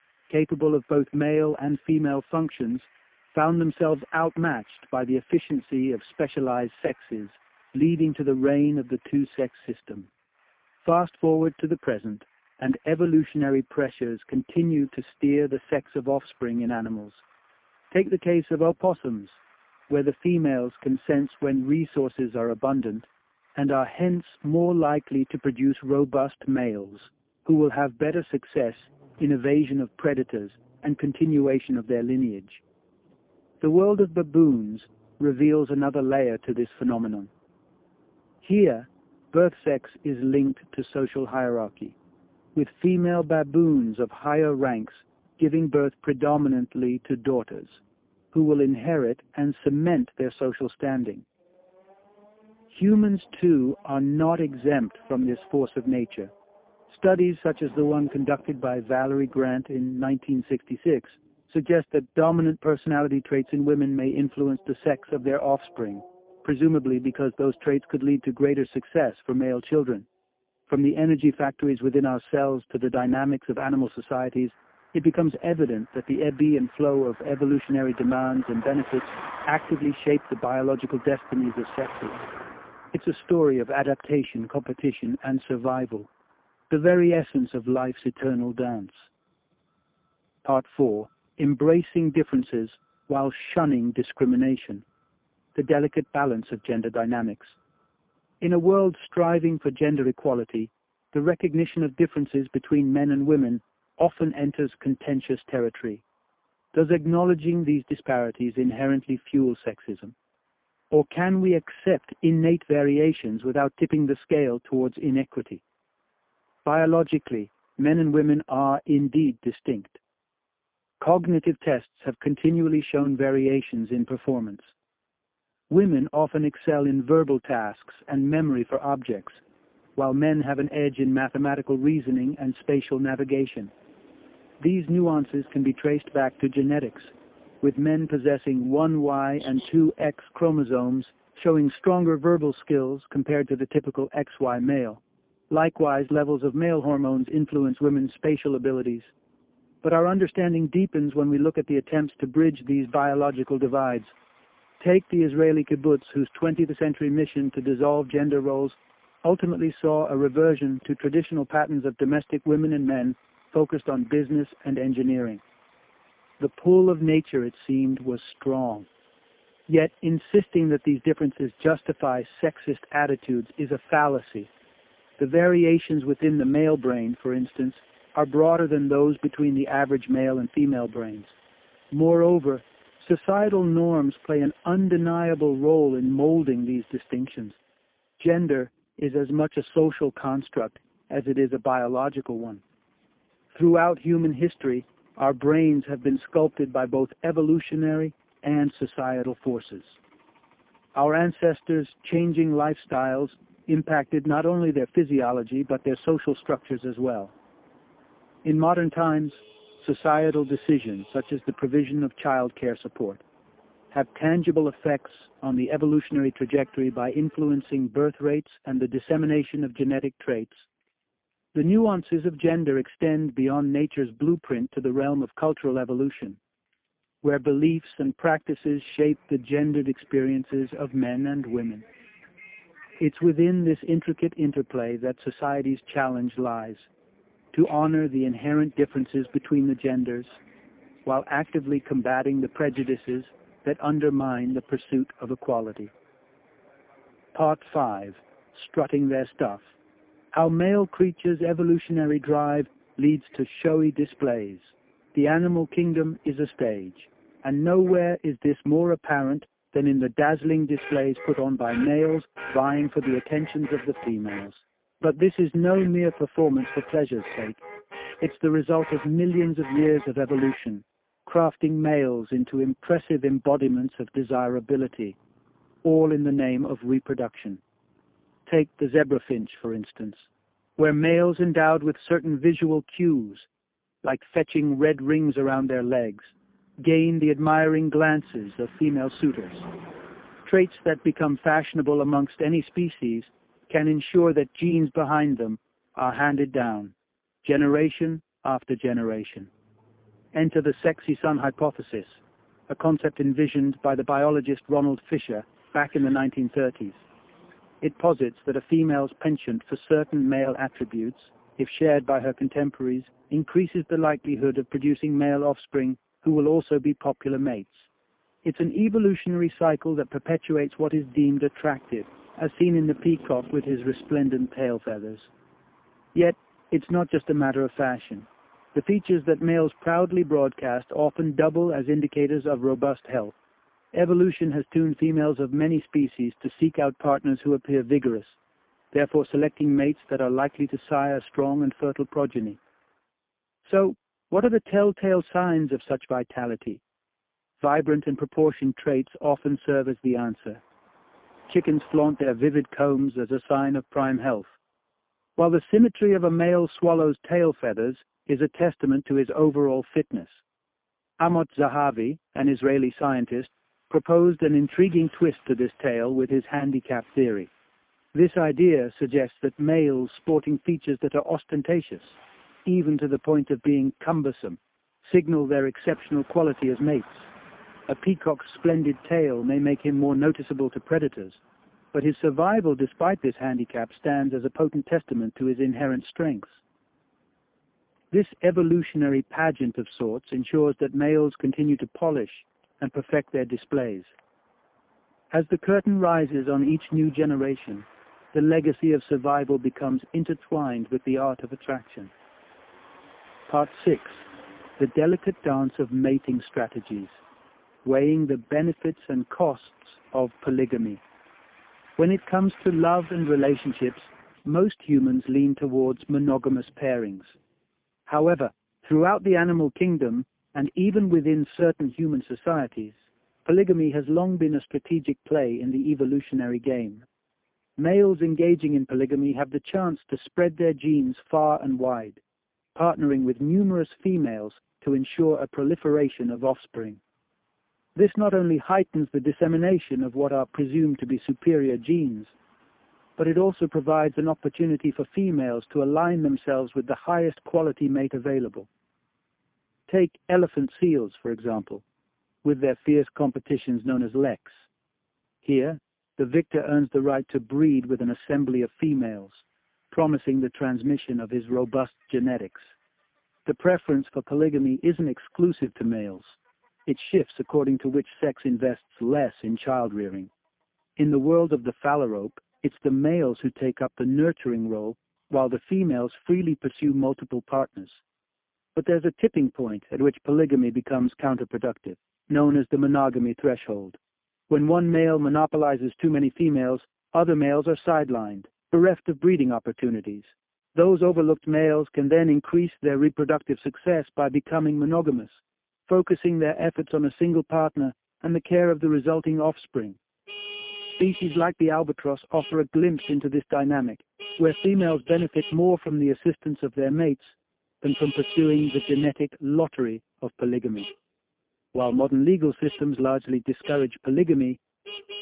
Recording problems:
phone-call audio; poor line
traffic noise; faint; throughout; 20 dB below the speech

